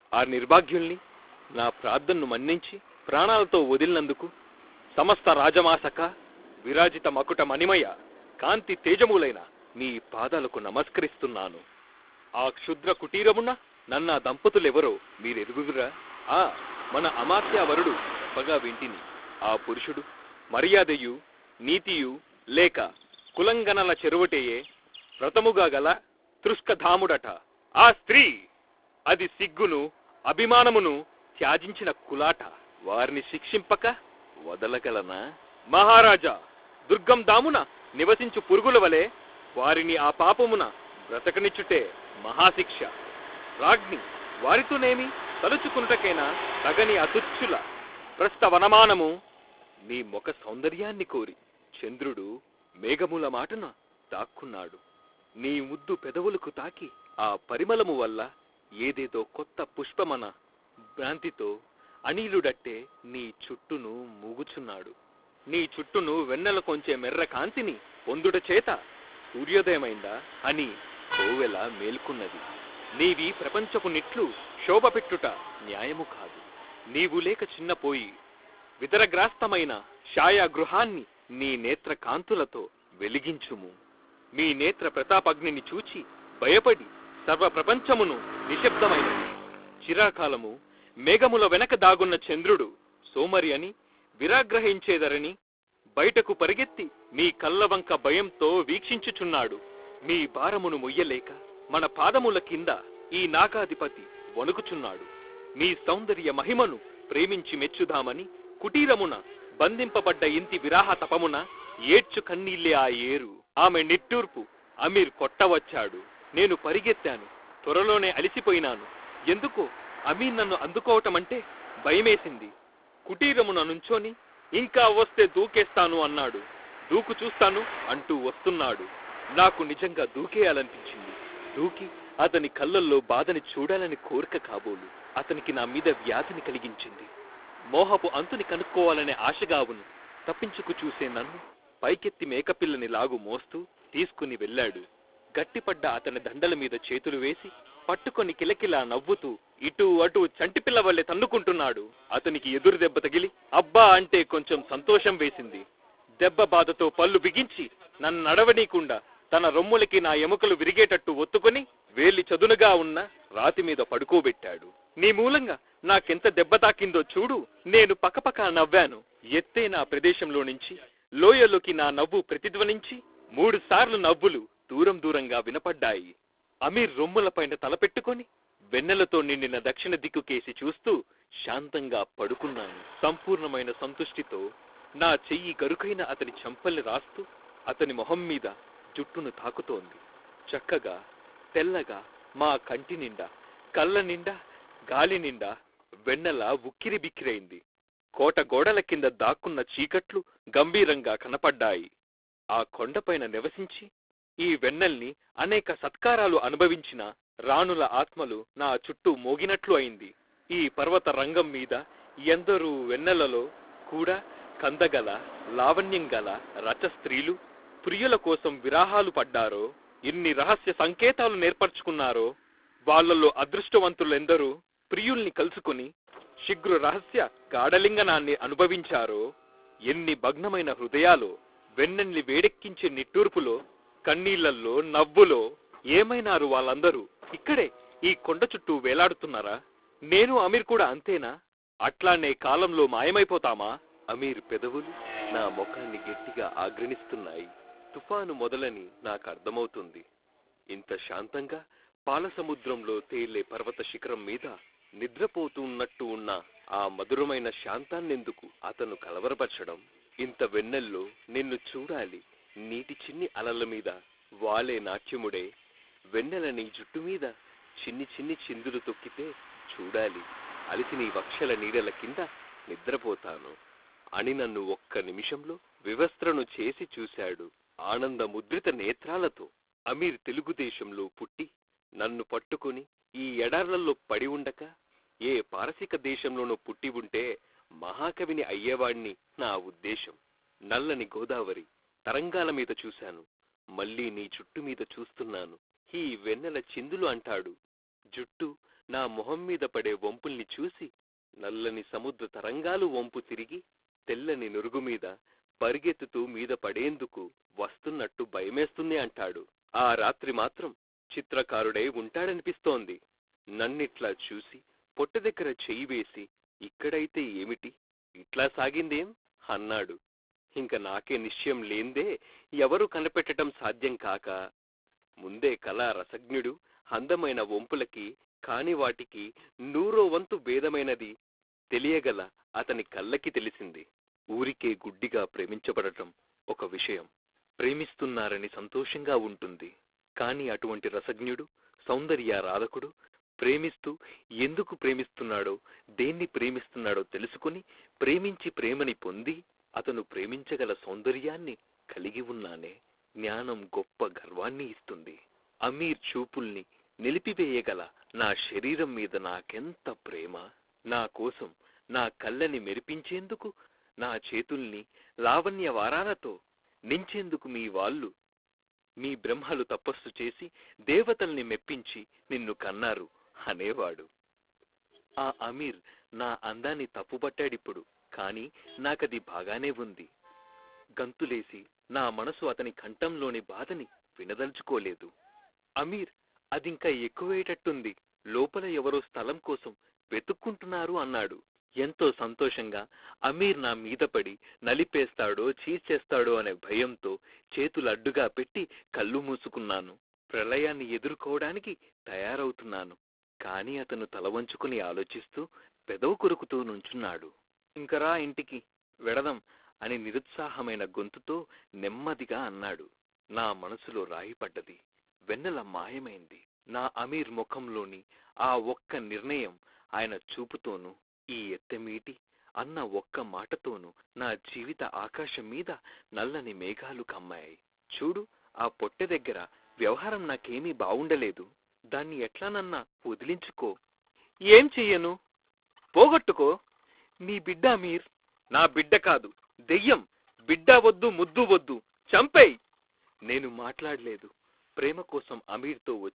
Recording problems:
phone-call audio; poor line
traffic noise; noticeable; throughout; 15 dB below the speech

